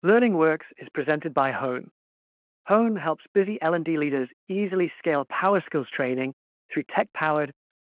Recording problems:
phone-call audio

